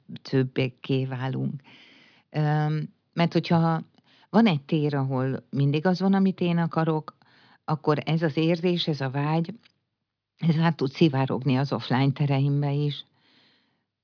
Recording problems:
high frequencies cut off; noticeable; nothing above 5.5 kHz

